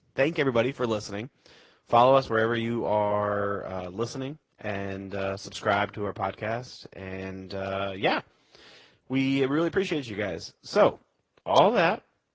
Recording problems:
high frequencies cut off; noticeable; nothing above 8 kHz
garbled, watery; slightly

